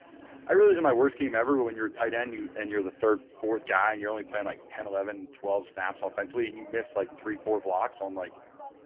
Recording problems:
phone-call audio; poor line
background chatter; faint; throughout; 4 voices, 20 dB below the speech

